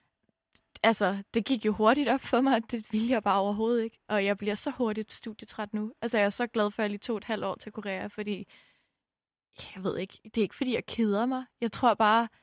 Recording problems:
high frequencies cut off; severe; nothing above 4 kHz

